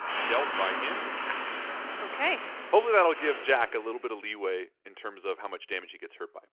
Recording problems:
phone-call audio
traffic noise; loud; until 3 s; 4 dB below the speech

